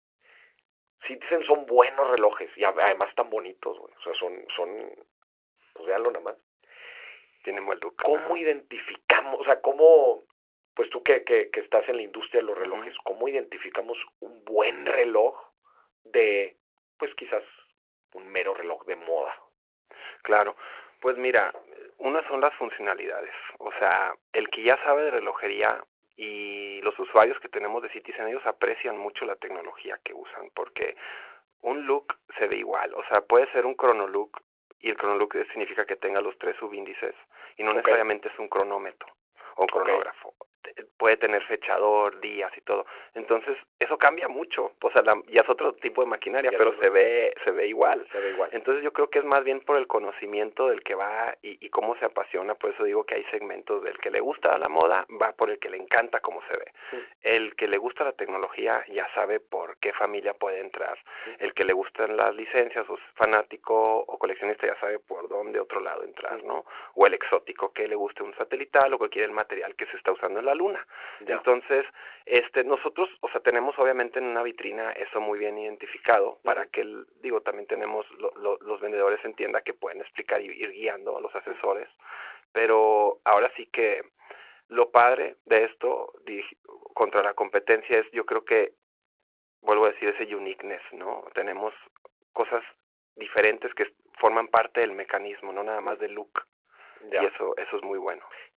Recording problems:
phone-call audio

